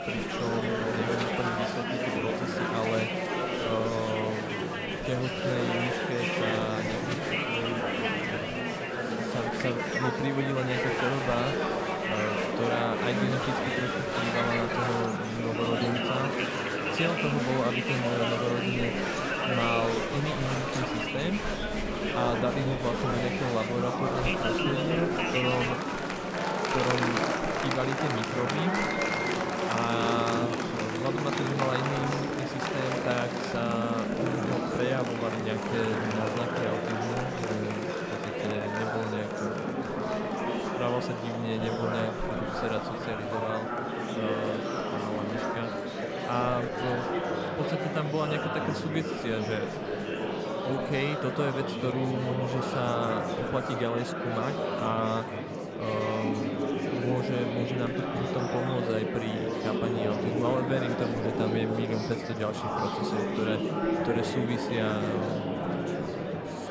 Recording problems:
high frequencies cut off; noticeable; nothing above 8 kHz
murmuring crowd; very loud; throughout; 2 dB above the speech

